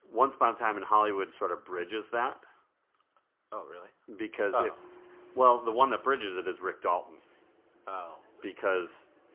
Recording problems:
phone-call audio; poor line; nothing above 3 kHz
traffic noise; faint; from 4.5 s on; 30 dB below the speech

